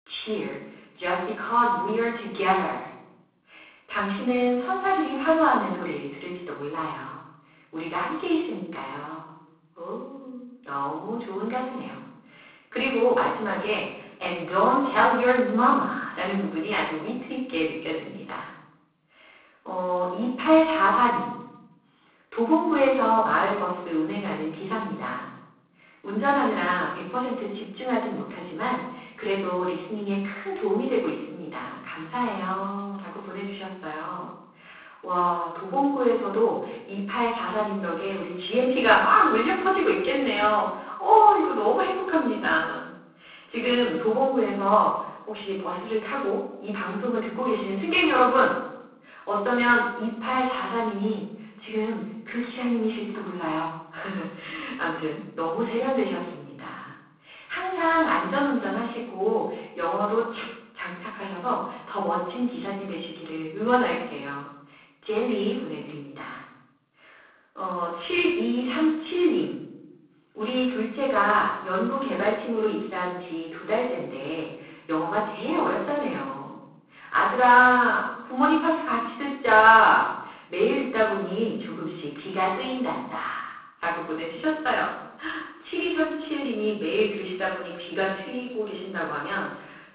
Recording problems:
phone-call audio; poor line
off-mic speech; far
room echo; noticeable; dies away in 0.8 s

